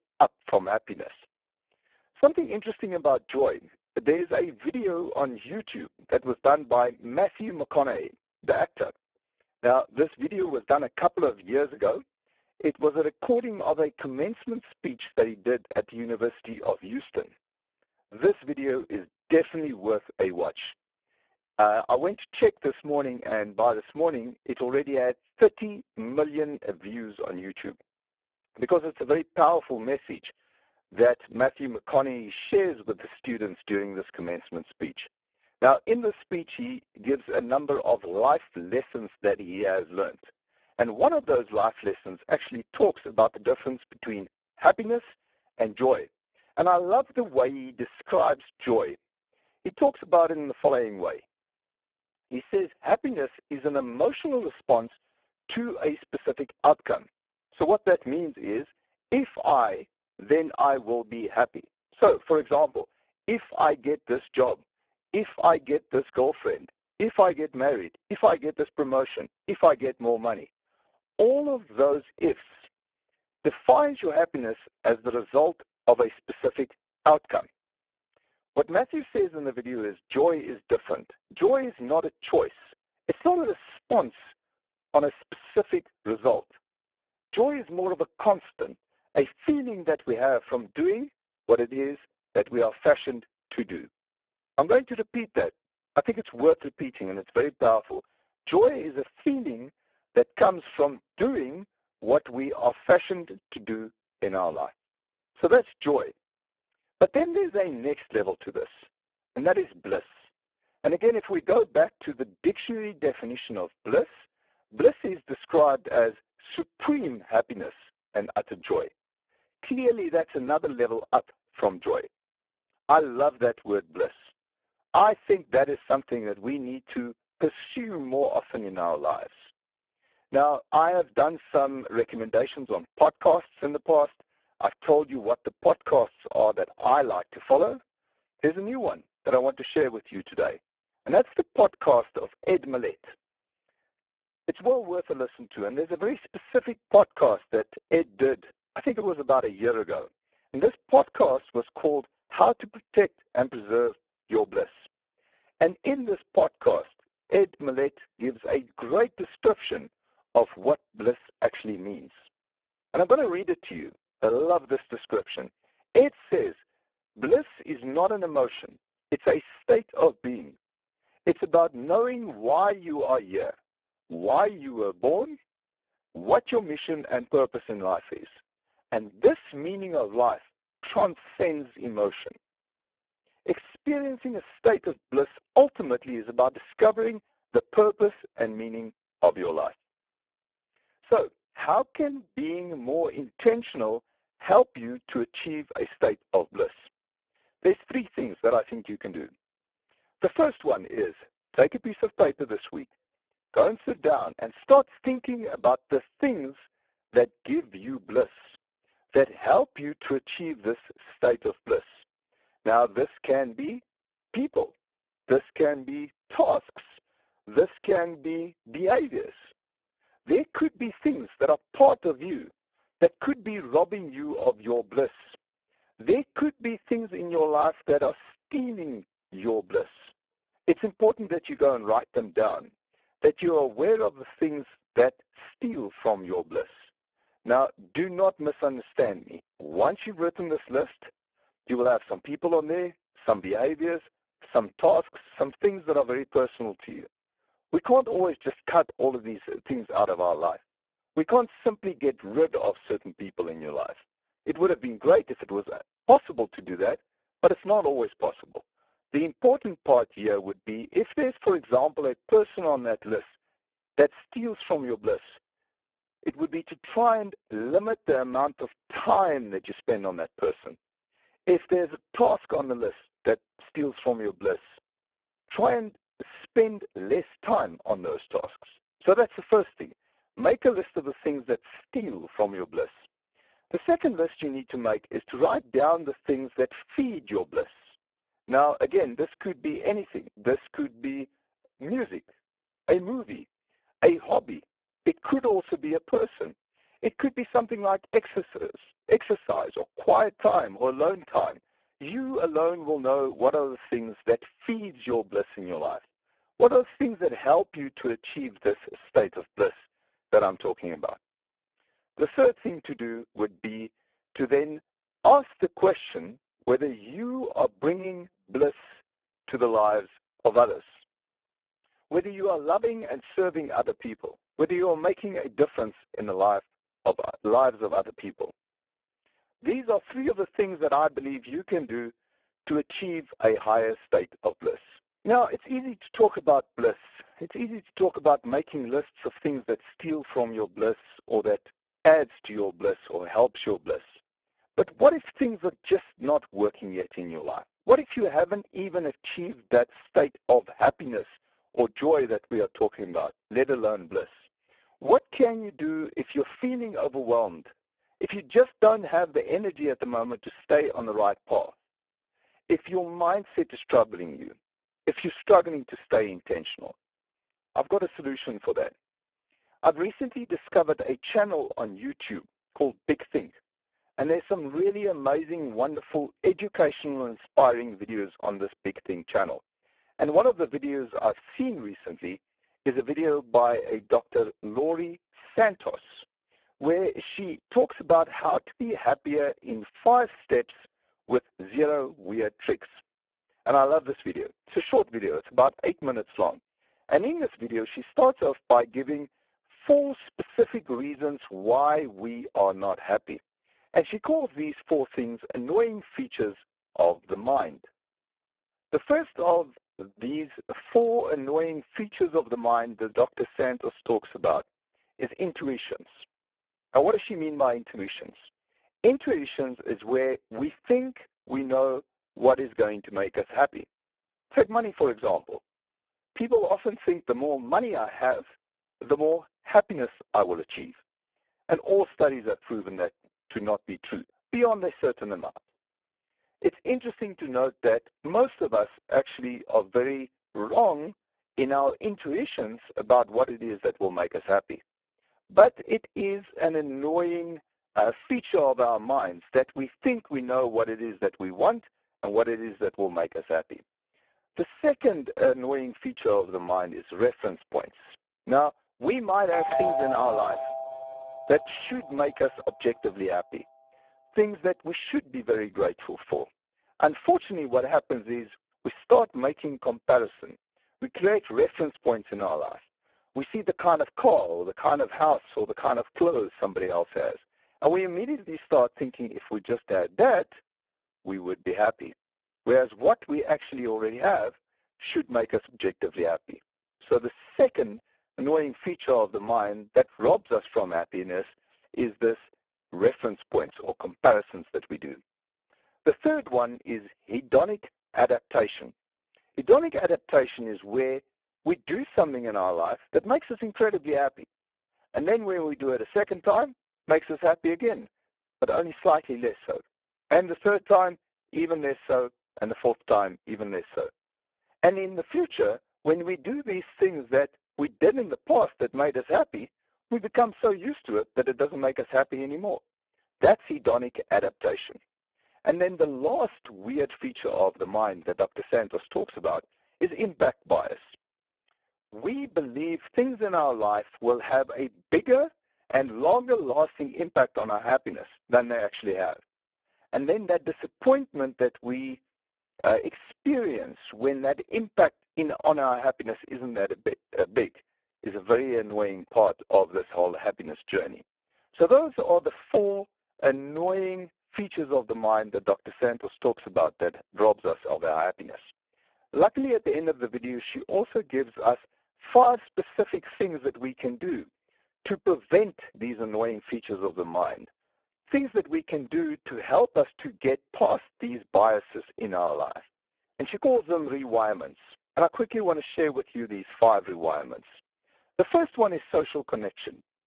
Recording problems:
phone-call audio; poor line
doorbell; noticeable; from 7:40 to 7:42; peak level with the speech

